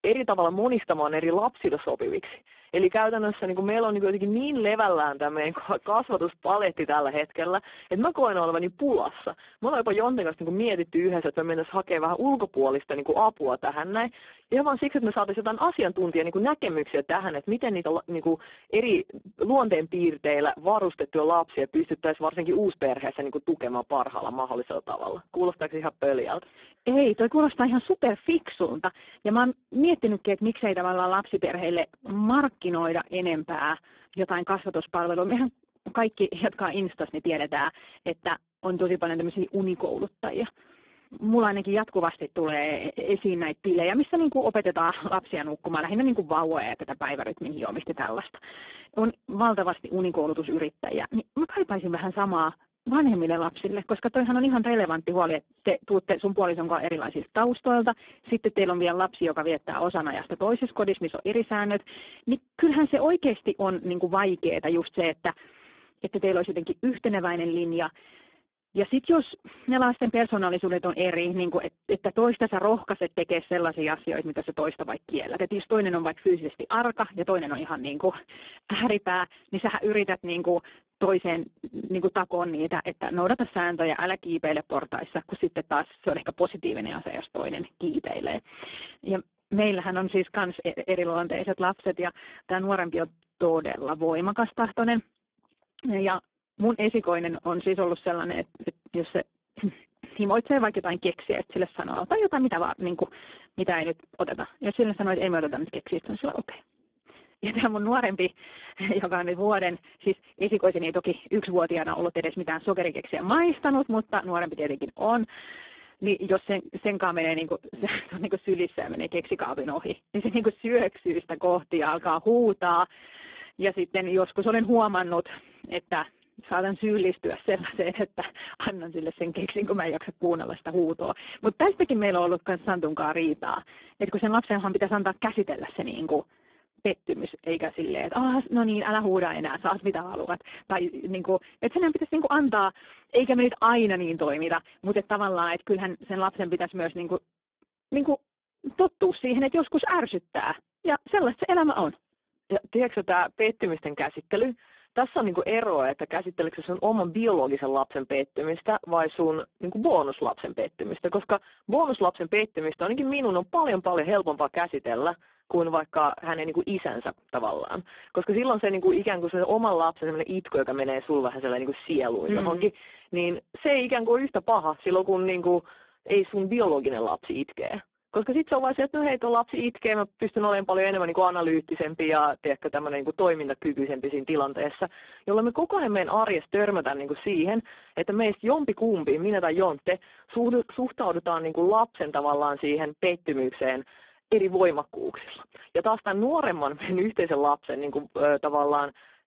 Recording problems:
phone-call audio; poor line

